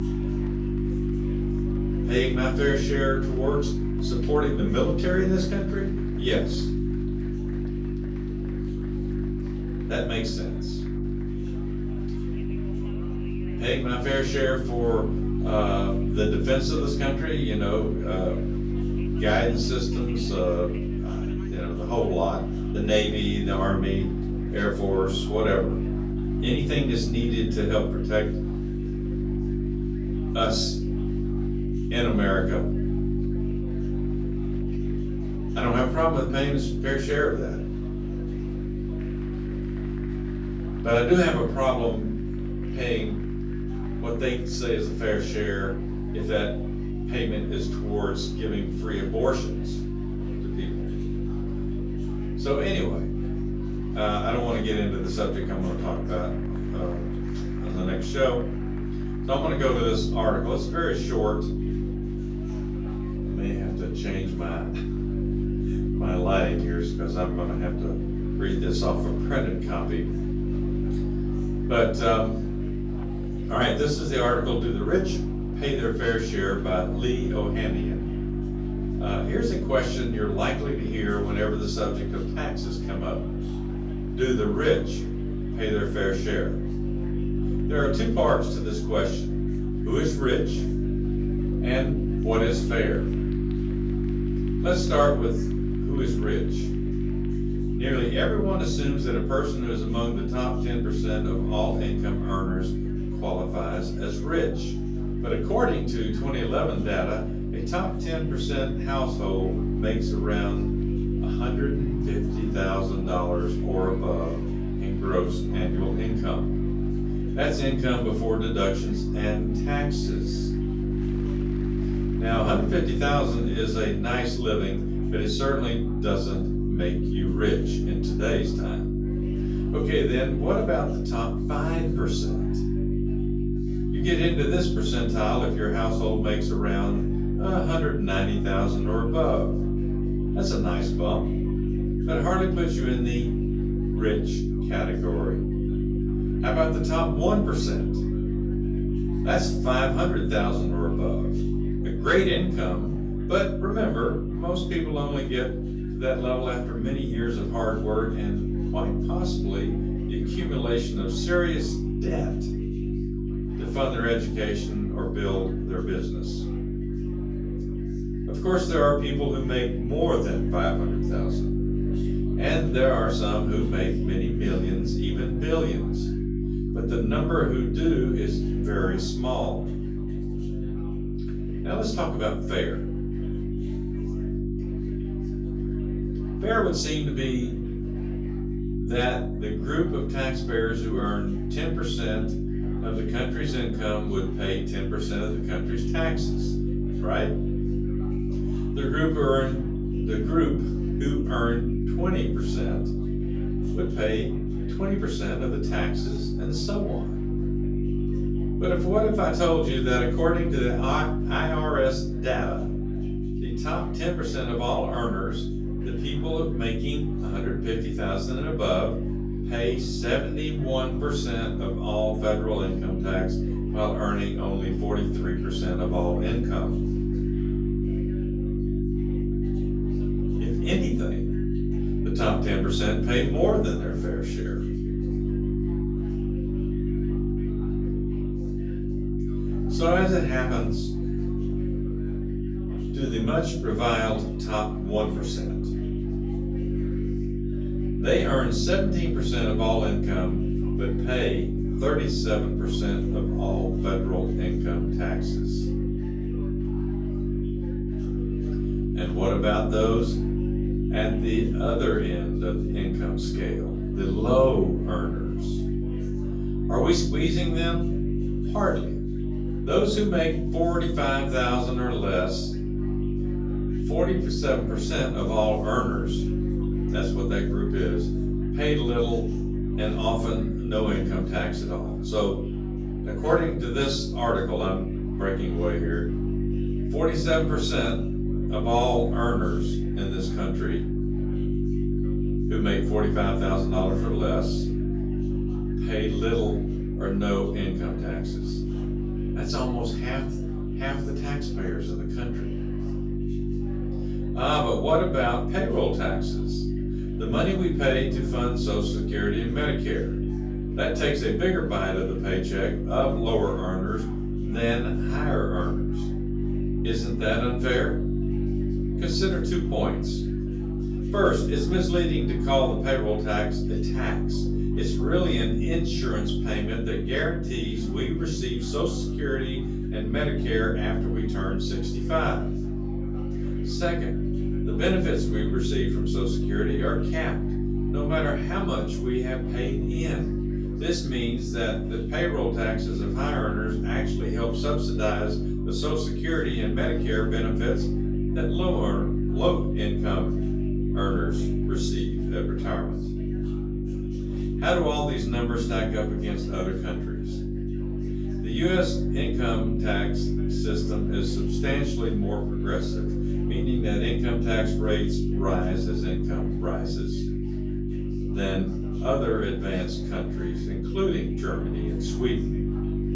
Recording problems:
off-mic speech; far
room echo; noticeable; dies away in 0.4 s
high frequencies cut off; noticeable; nothing above 8 kHz
electrical hum; loud; throughout; 50 Hz, 6 dB below the speech
chatter from many people; faint; throughout; 20 dB below the speech

